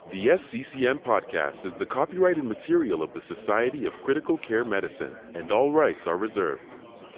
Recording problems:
phone-call audio; poor line
chatter from many people; noticeable; throughout; 20 dB below the speech

